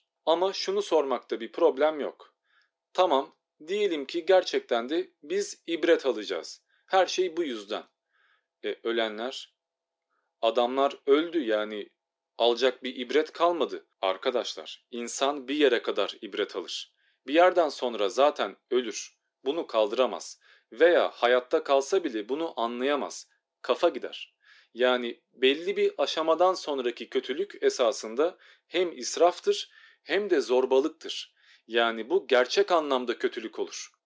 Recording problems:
thin; somewhat; fading below 300 Hz
high frequencies cut off; noticeable; nothing above 8 kHz

